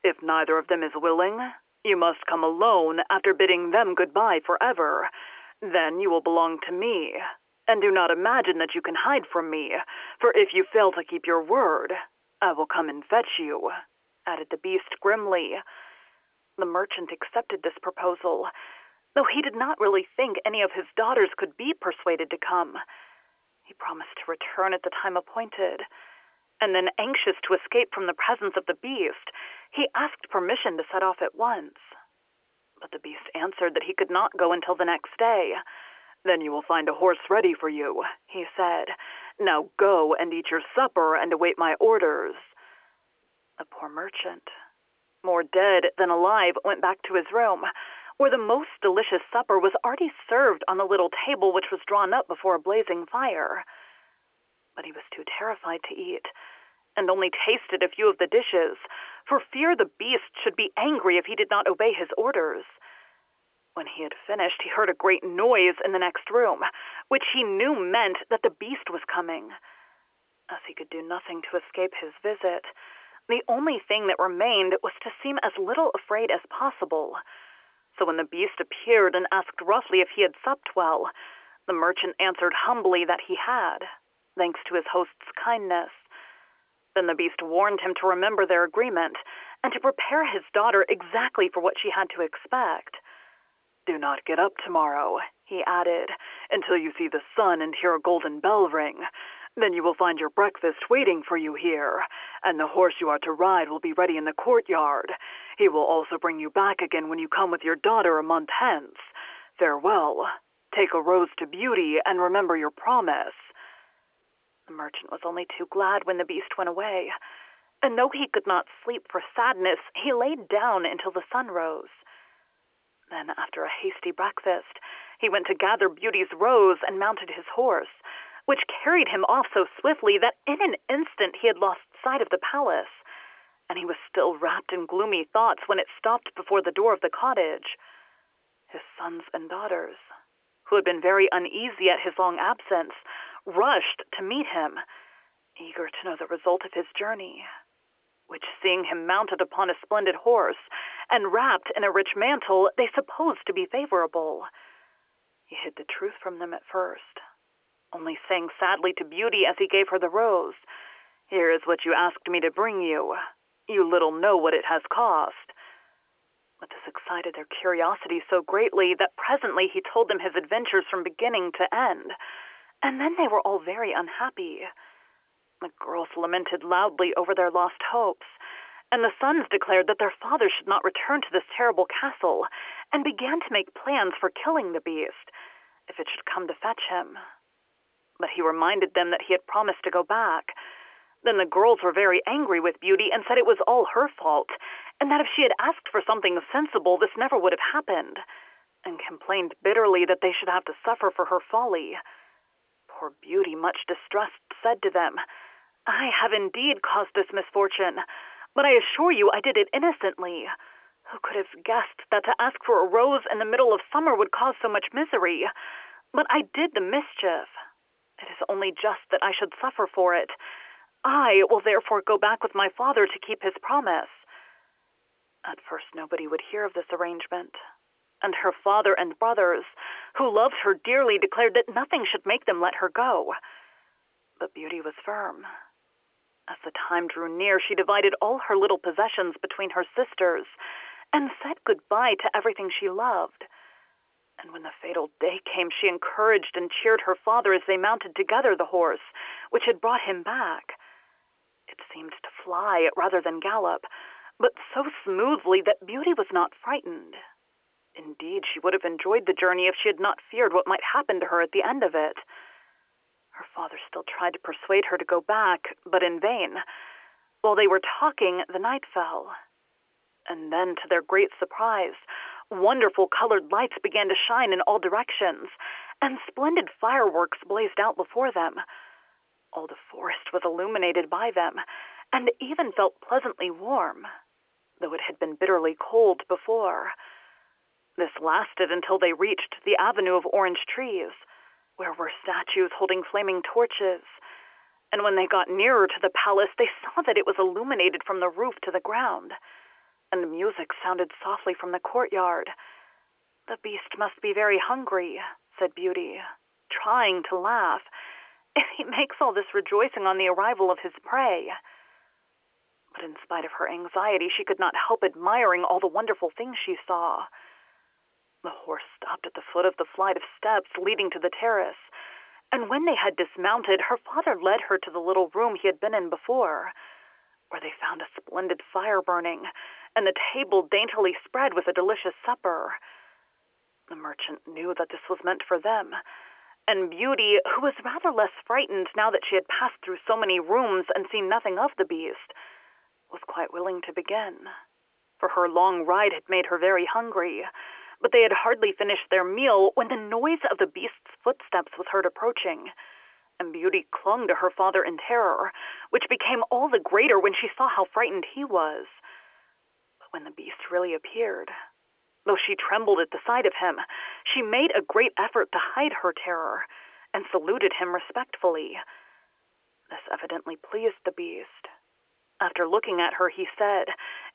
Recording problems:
phone-call audio; nothing above 3 kHz

